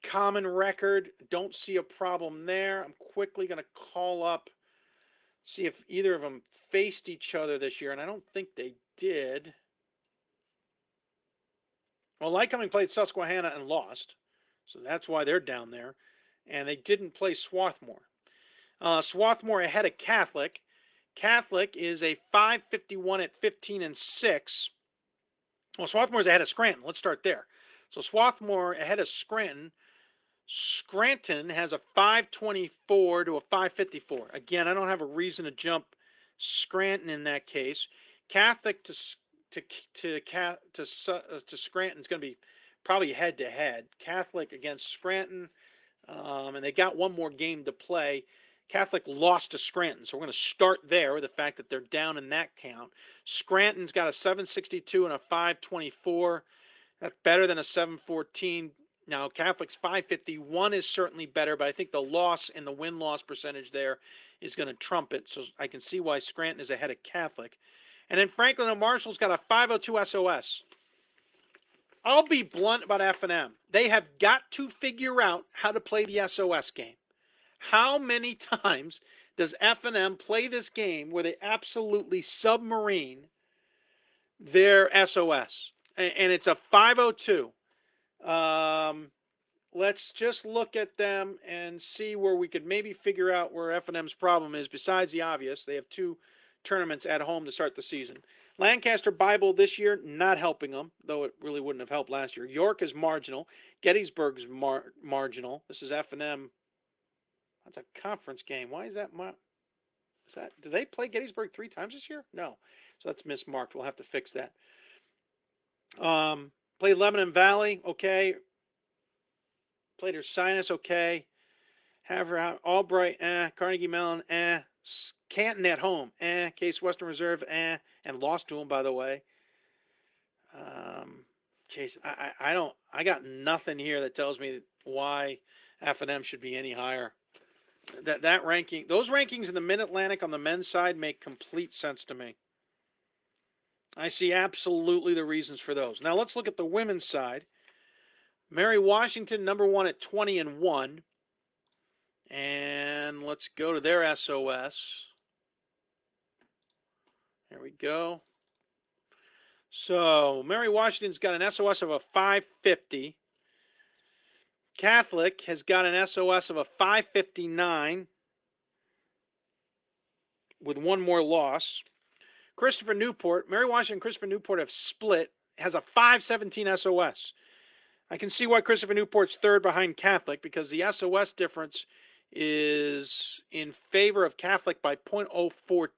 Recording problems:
thin; very; fading below 350 Hz
high frequencies cut off; severe; nothing above 4 kHz
garbled, watery; slightly

